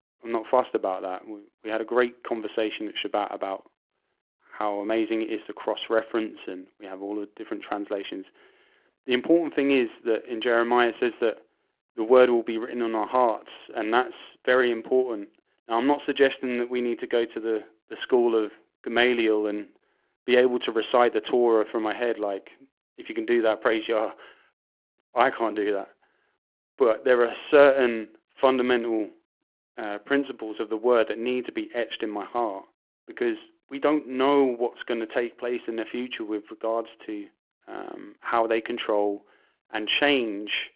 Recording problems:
phone-call audio

